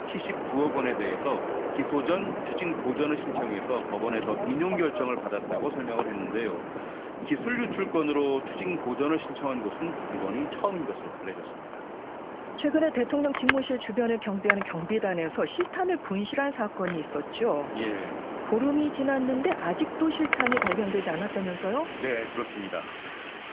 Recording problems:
phone-call audio; nothing above 3.5 kHz
wind in the background; loud; throughout; 4 dB below the speech

